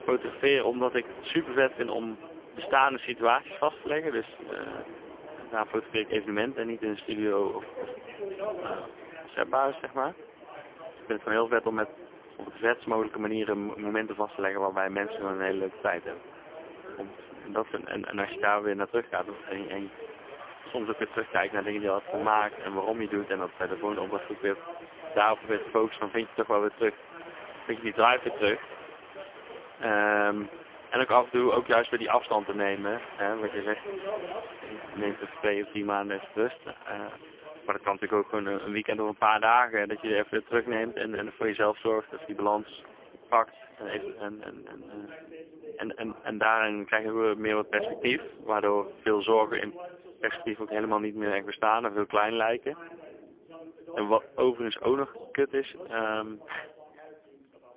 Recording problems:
phone-call audio; poor line; nothing above 3.5 kHz
rain or running water; noticeable; throughout; 20 dB below the speech
voice in the background; noticeable; throughout; 15 dB below the speech

